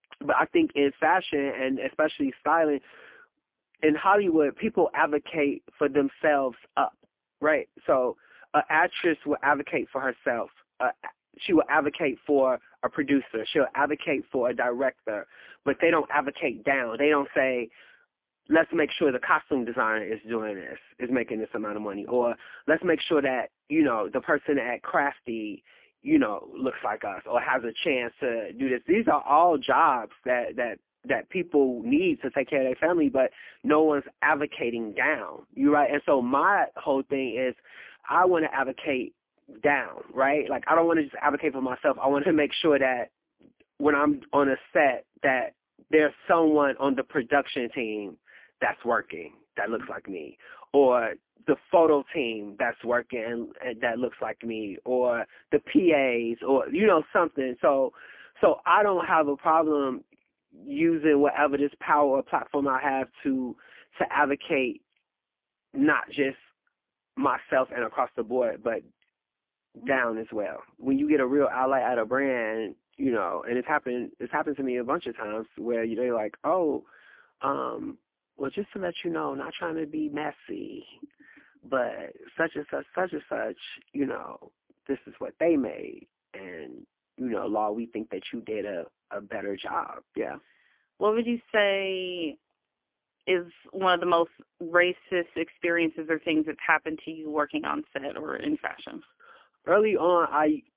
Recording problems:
phone-call audio; poor line; nothing above 3.5 kHz

